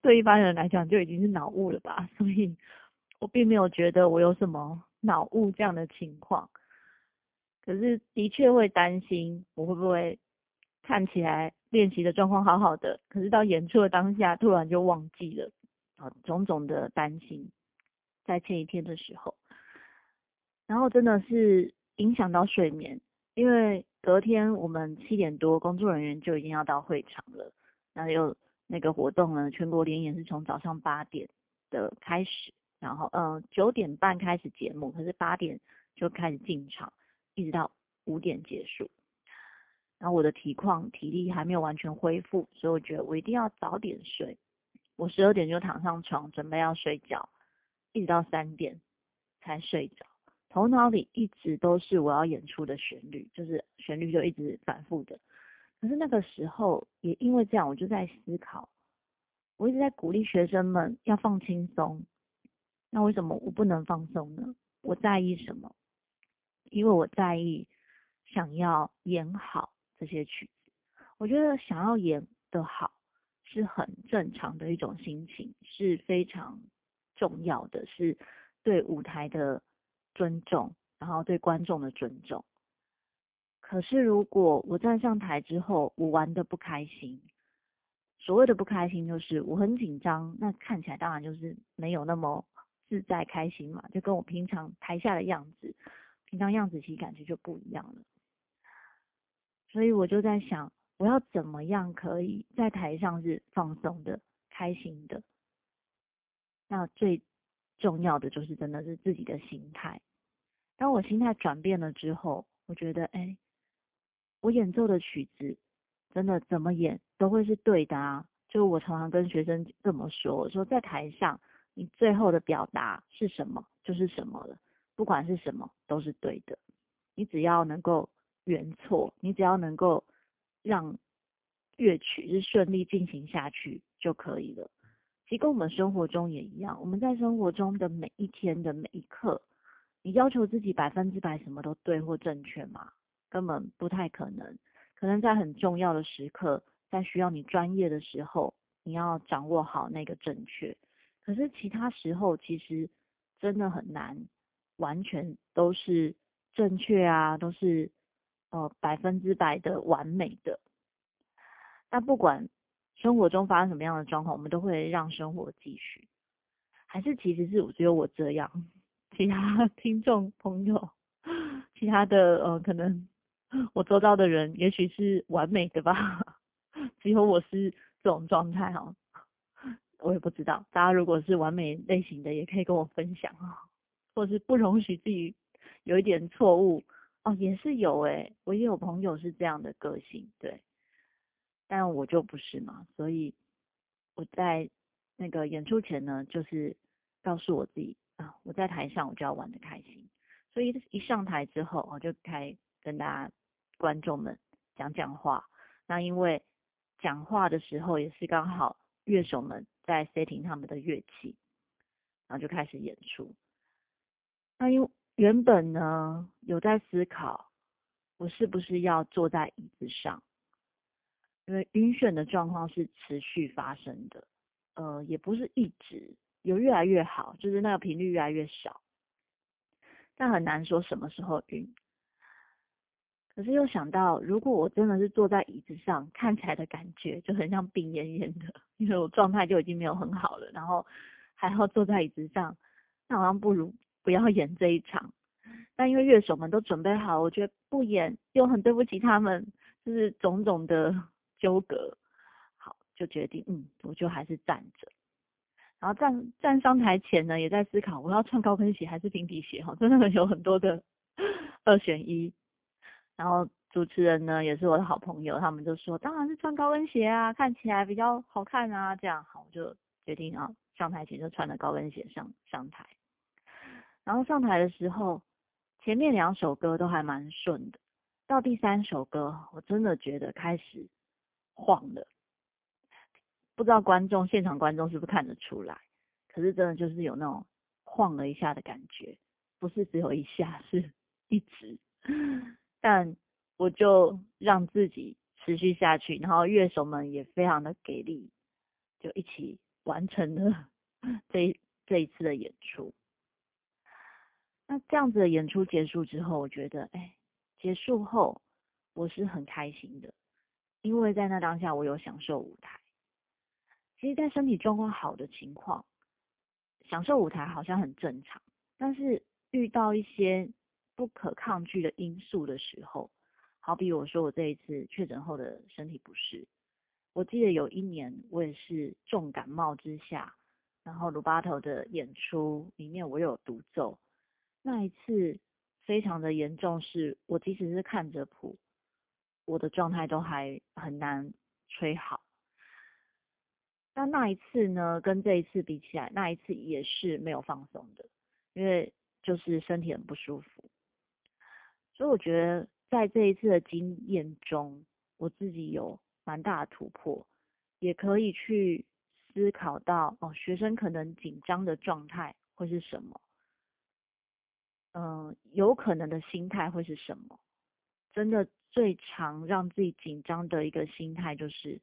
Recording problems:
phone-call audio; poor line; nothing above 3.5 kHz

